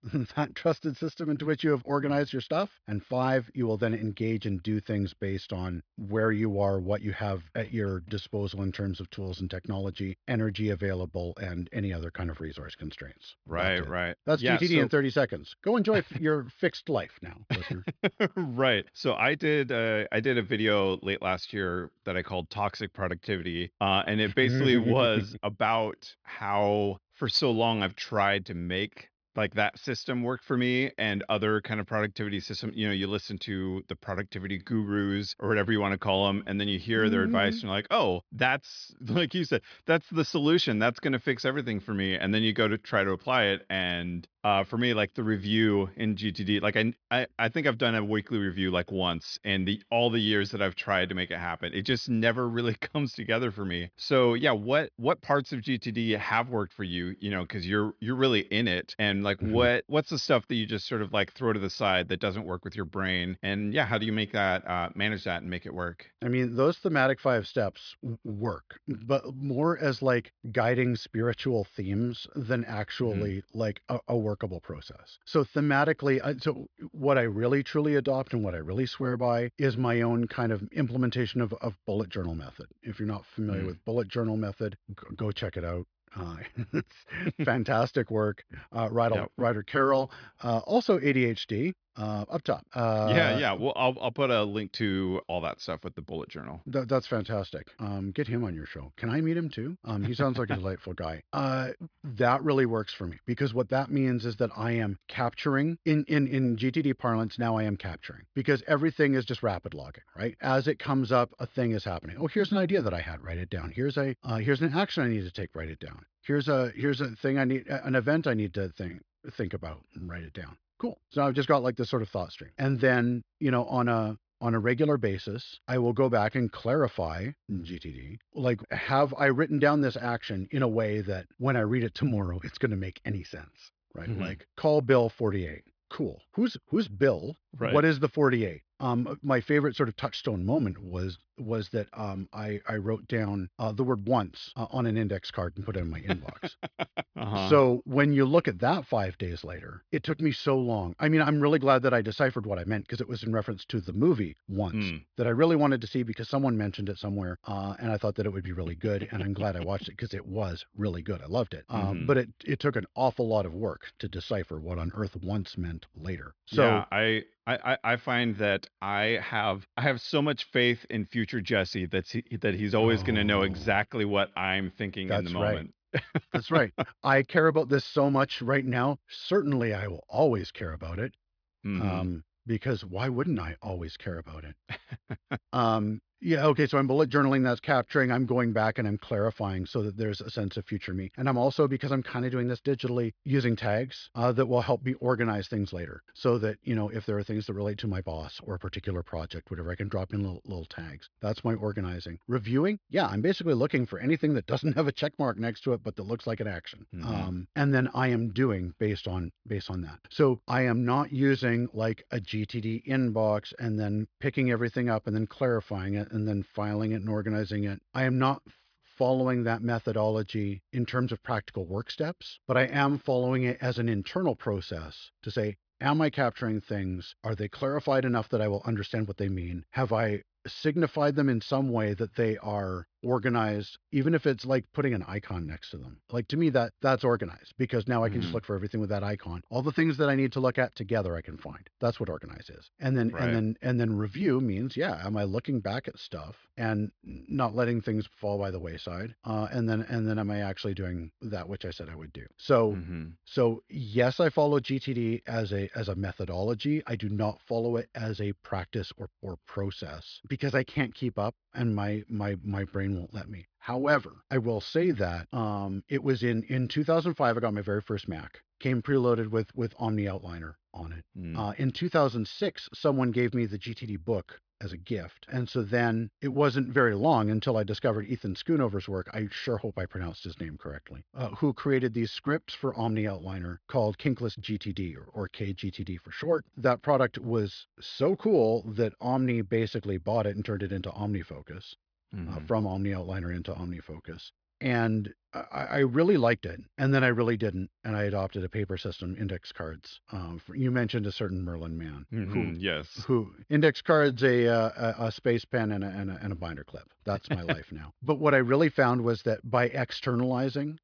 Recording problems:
high frequencies cut off; noticeable; nothing above 5.5 kHz

